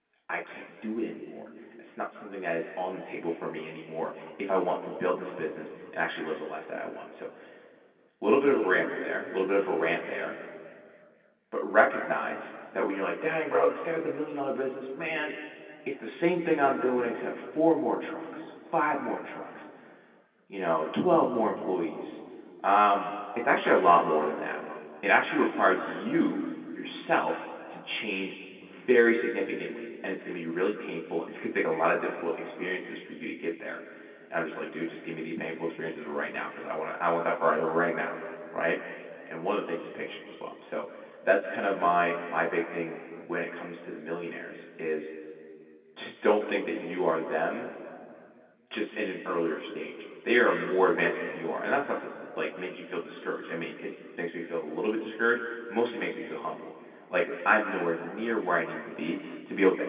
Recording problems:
off-mic speech; far
room echo; noticeable; dies away in 2 s
phone-call audio; nothing above 3.5 kHz
muffled; very slightly; fading above 2.5 kHz

